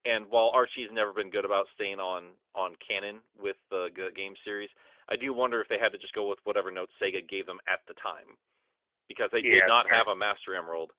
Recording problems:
phone-call audio; nothing above 3.5 kHz

